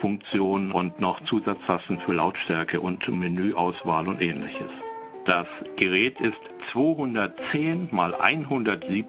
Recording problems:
phone-call audio
squashed, flat; somewhat, background pumping
background music; noticeable; throughout; 15 dB below the speech

